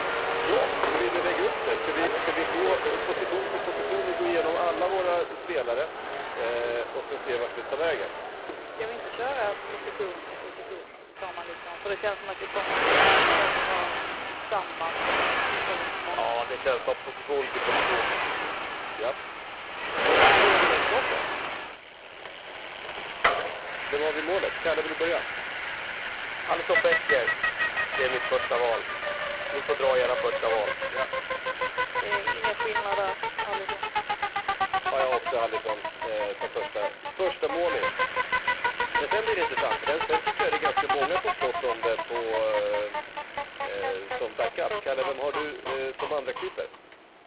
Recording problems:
phone-call audio; poor line; nothing above 4 kHz
traffic noise; very loud; throughout; 2 dB above the speech

